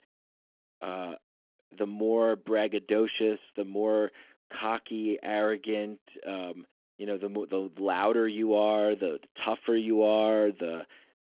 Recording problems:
phone-call audio

